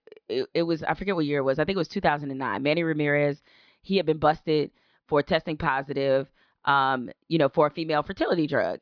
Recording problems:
high frequencies cut off; noticeable; nothing above 5.5 kHz

